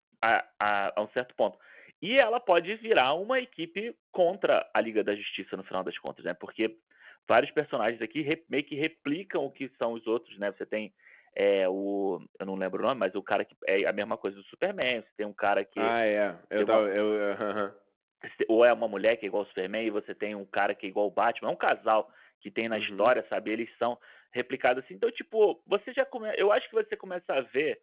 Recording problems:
phone-call audio

